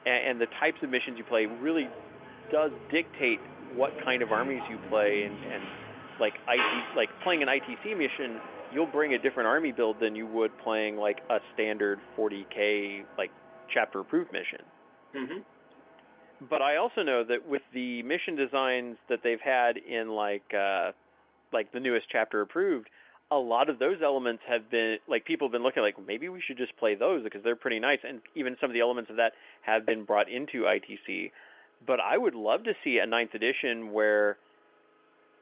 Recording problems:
phone-call audio; nothing above 3.5 kHz
traffic noise; noticeable; throughout; 10 dB below the speech

